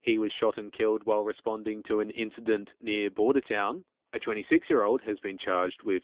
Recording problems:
phone-call audio; nothing above 3.5 kHz

